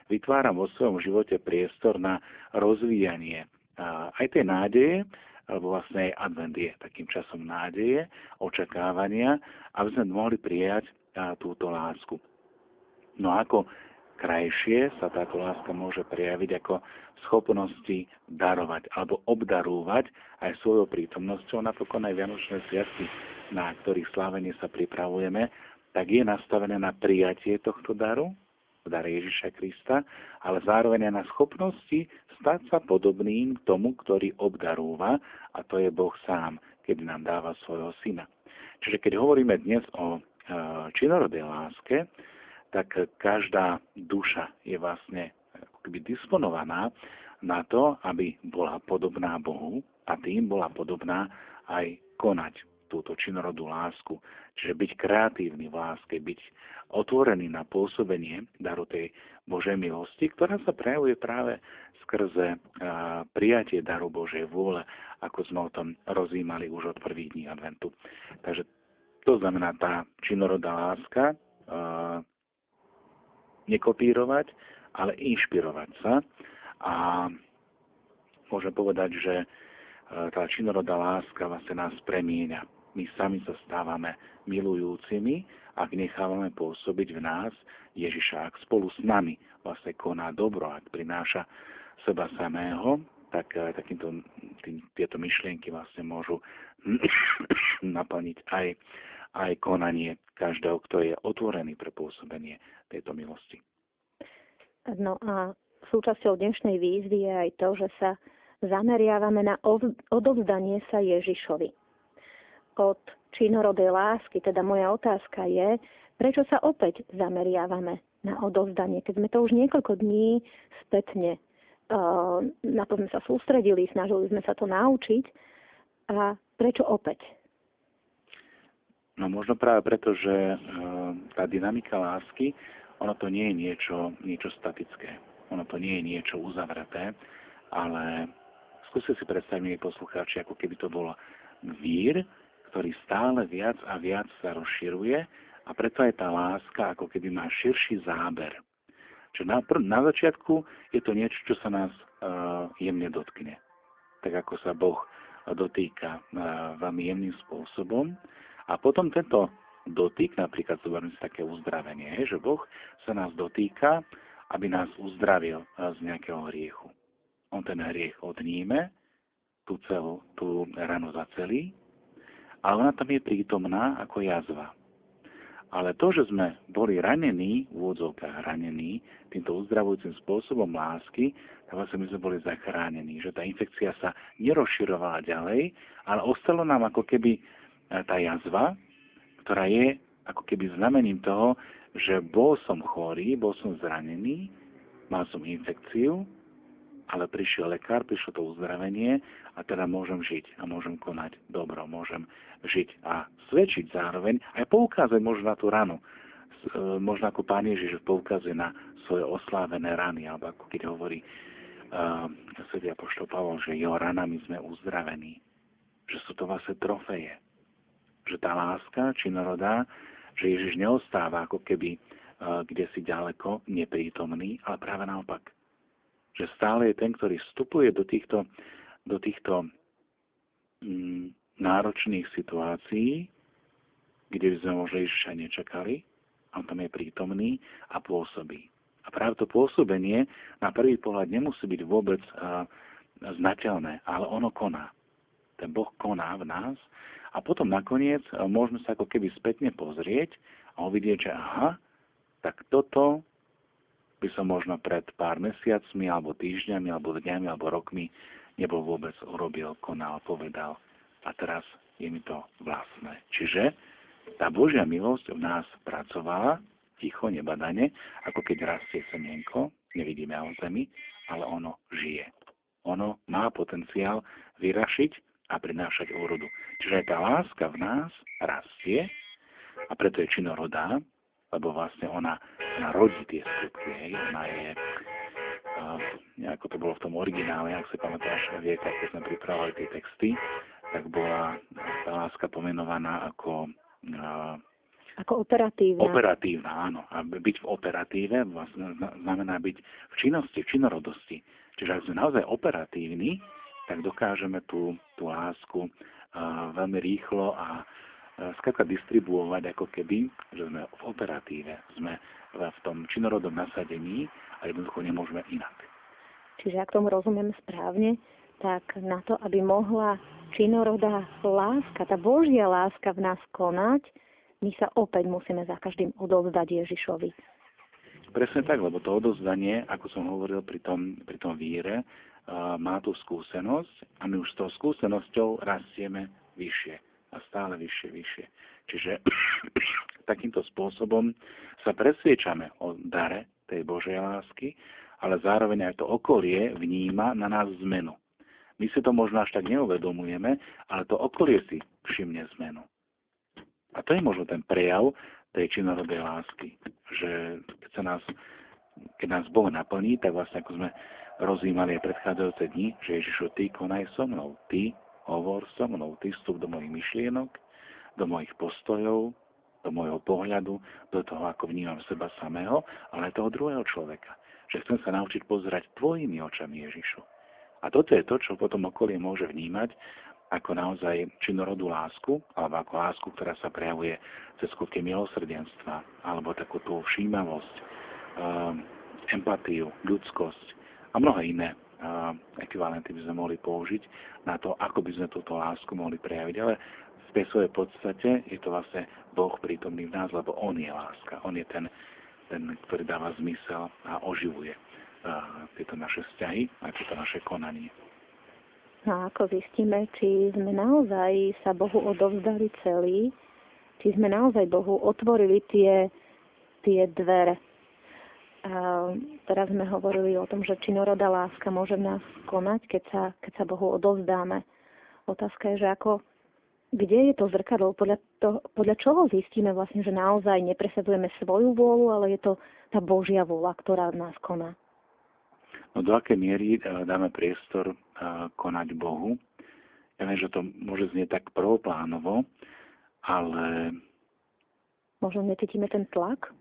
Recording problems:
phone-call audio; poor line
traffic noise; noticeable; throughout; 20 dB below the speech

